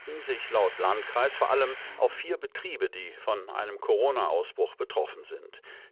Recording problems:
phone-call audio
traffic noise; noticeable; until 2 s; 10 dB below the speech

